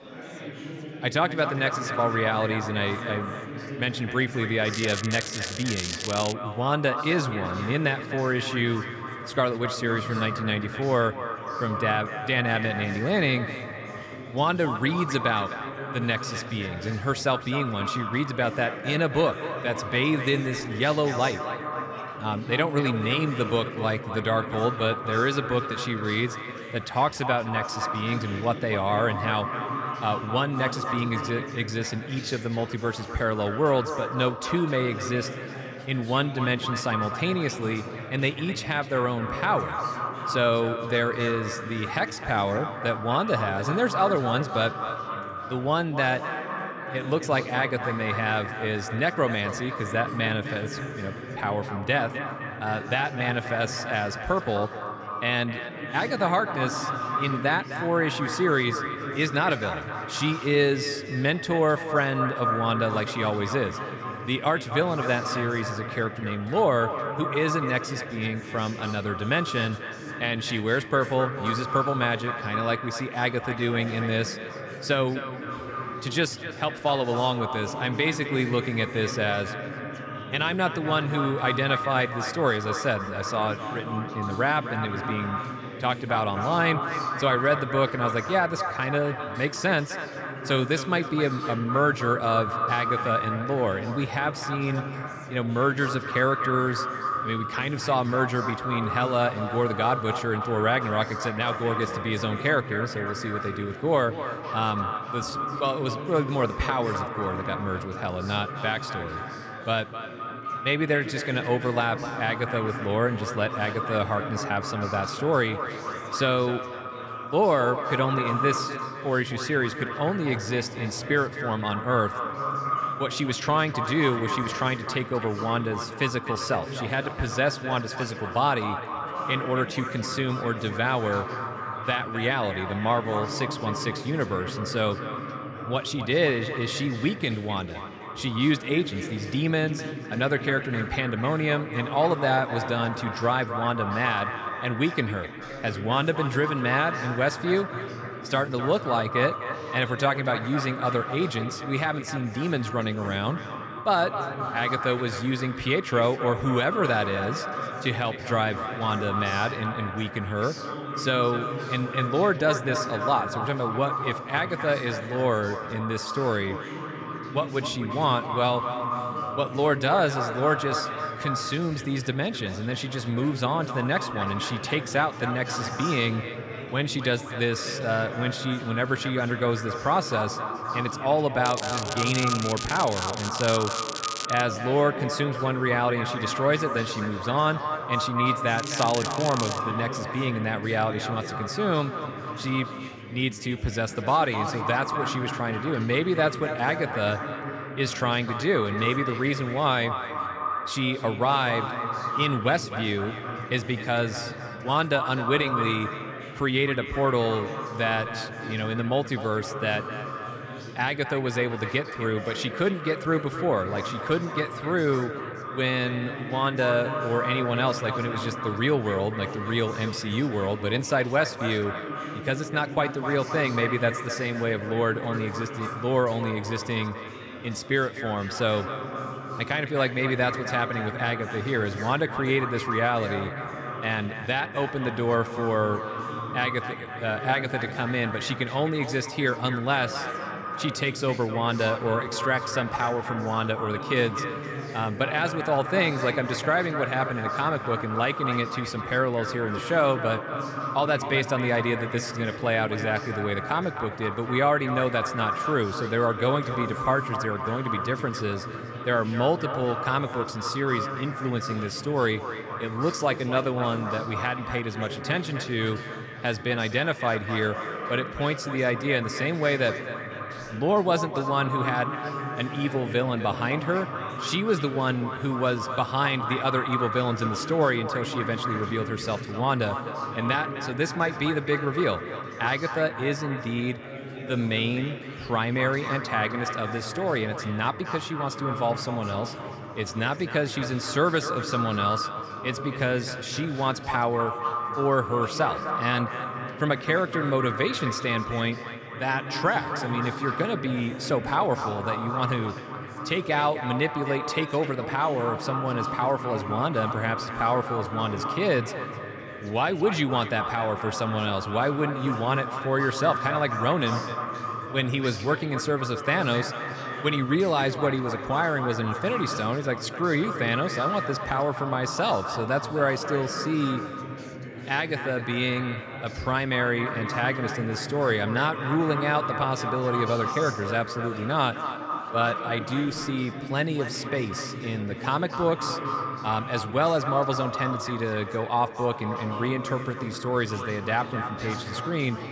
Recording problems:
echo of what is said; strong; throughout; 260 ms later, 7 dB below the speech
high frequencies cut off; noticeable; nothing above 8 kHz
crackling; loud; from 4.5 to 6.5 s, from 3:01 to 3:04 and from 3:09 to 3:10; 6 dB below the speech
chatter from many people; noticeable; throughout; 10 dB below the speech

